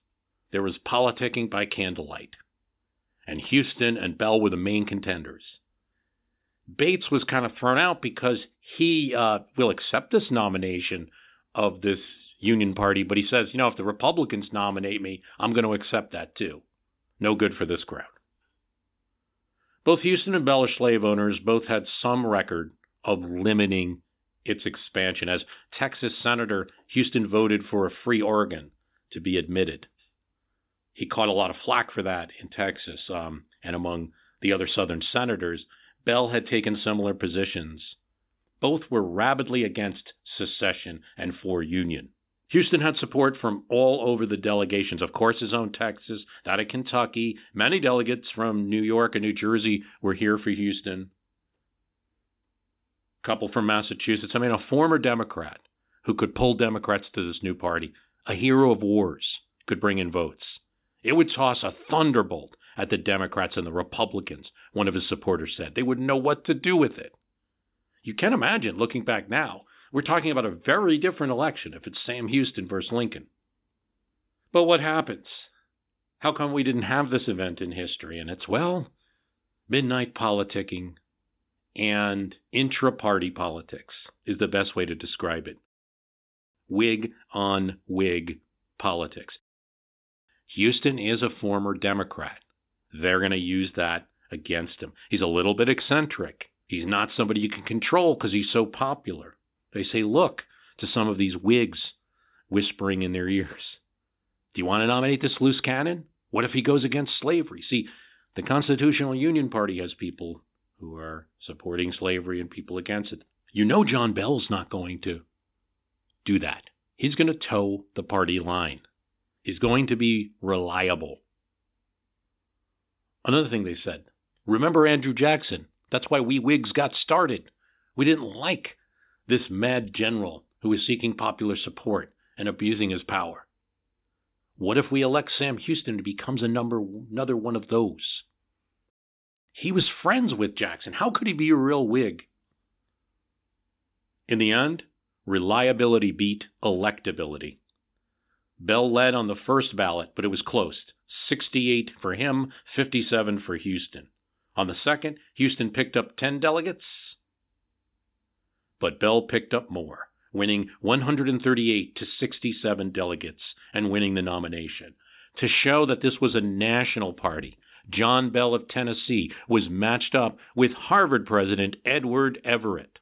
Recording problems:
high frequencies cut off; severe; nothing above 4 kHz

